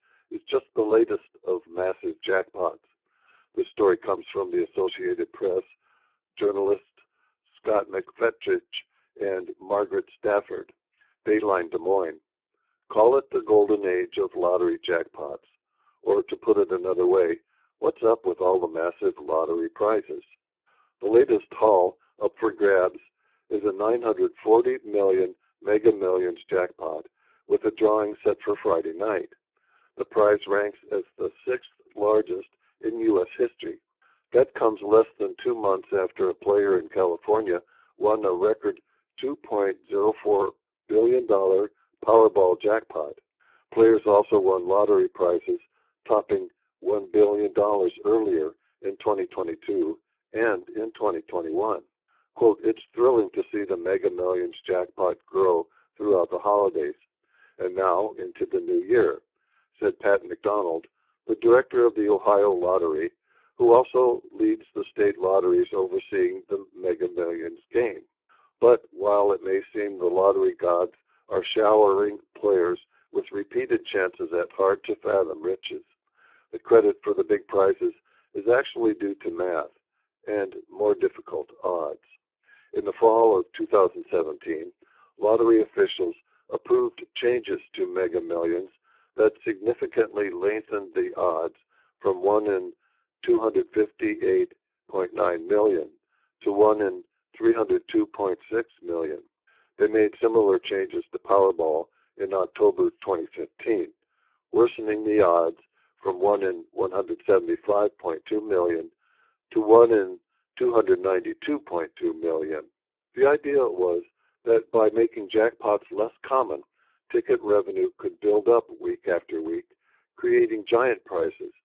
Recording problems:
phone-call audio; poor line

